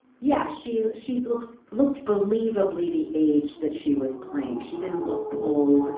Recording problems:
phone-call audio; poor line
off-mic speech; far
room echo; slight; dies away in 0.4 s
animal sounds; loud; throughout; 8 dB below the speech

